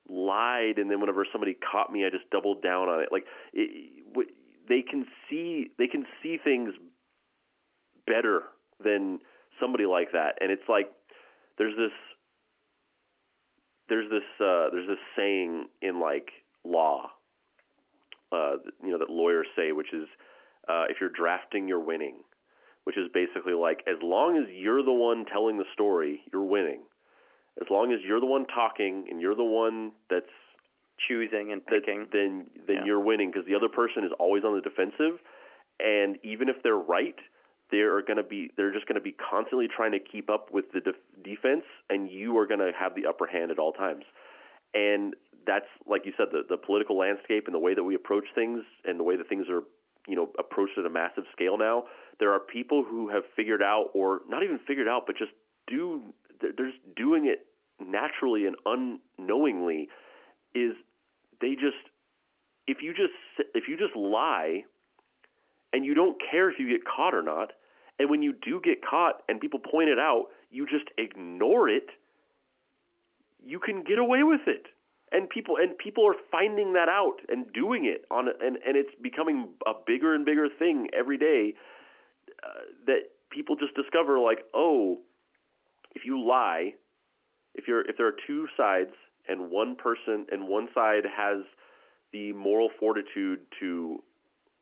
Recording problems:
phone-call audio

